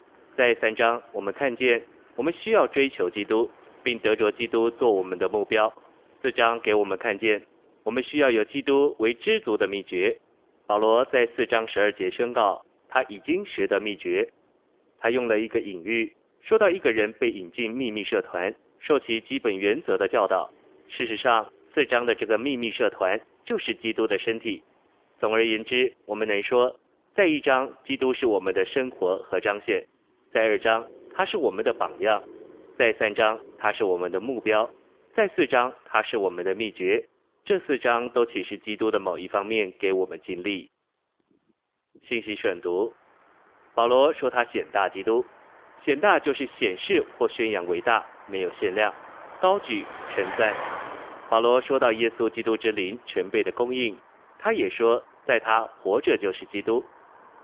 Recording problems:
phone-call audio; nothing above 3.5 kHz
traffic noise; faint; throughout; 20 dB below the speech

